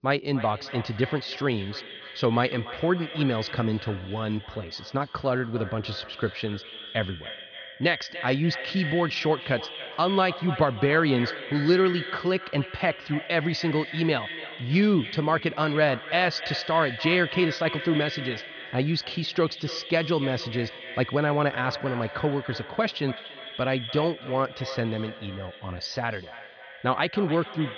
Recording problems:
echo of what is said; strong; throughout; 290 ms later, 10 dB below the speech
high frequencies cut off; noticeable; nothing above 5.5 kHz

